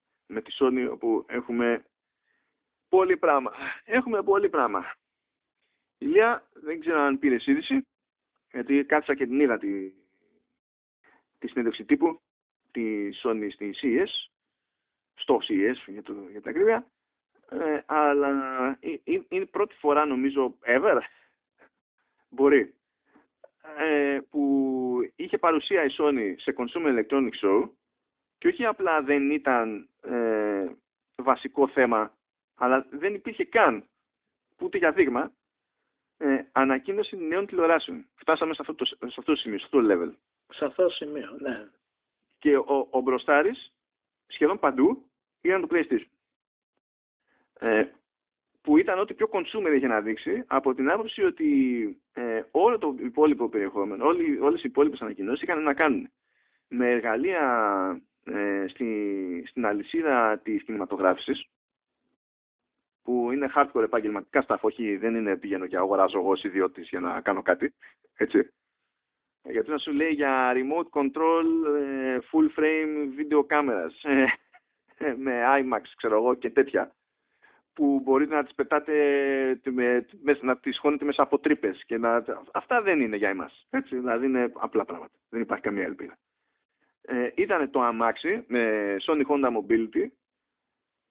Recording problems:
phone-call audio

